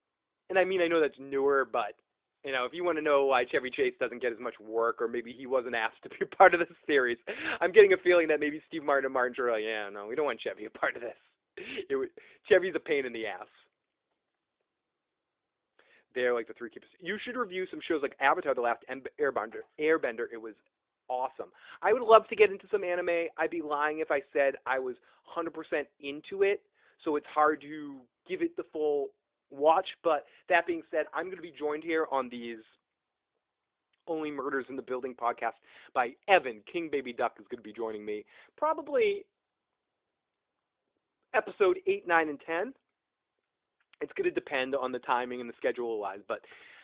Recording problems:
phone-call audio

